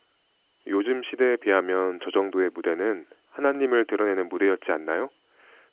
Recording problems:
phone-call audio

